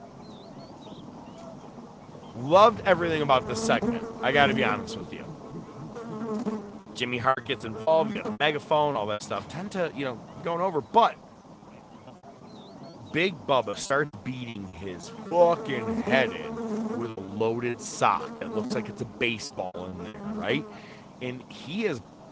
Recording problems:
high frequencies cut off; noticeable; nothing above 8 kHz
garbled, watery; slightly
electrical hum; noticeable; throughout; 50 Hz, 15 dB below the speech
rain or running water; faint; throughout; 20 dB below the speech
choppy; very; from 7 to 9 s, from 11 to 15 s and from 17 to 21 s; 15% of the speech affected

